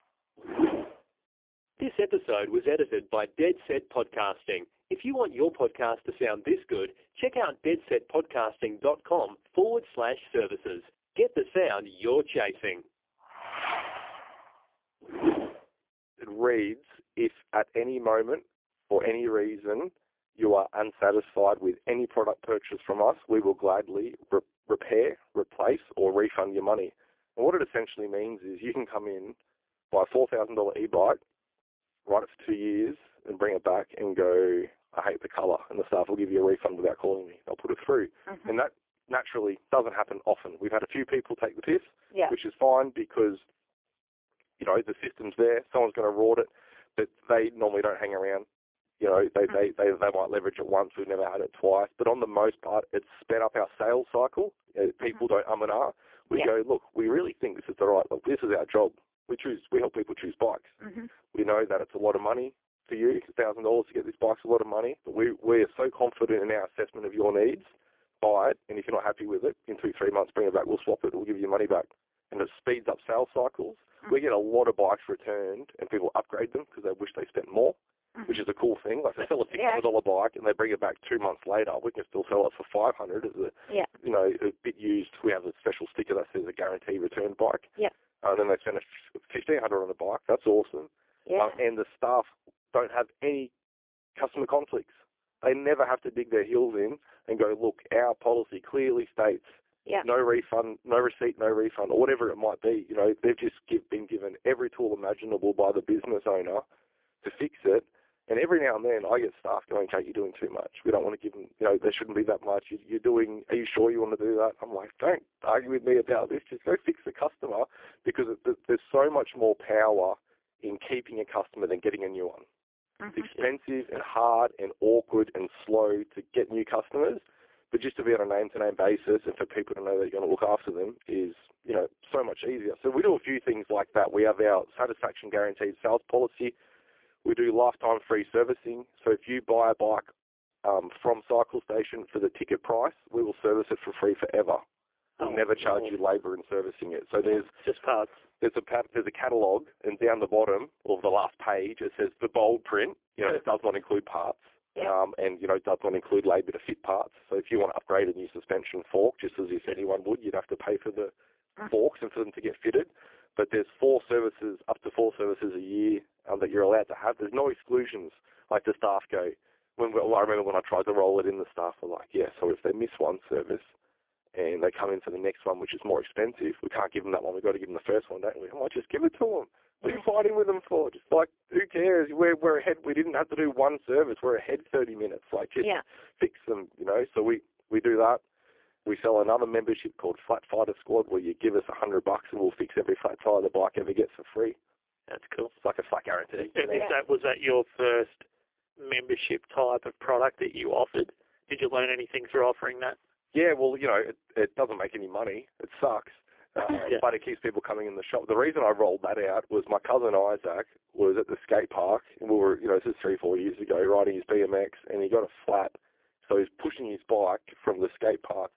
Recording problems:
phone-call audio; poor line; nothing above 3 kHz

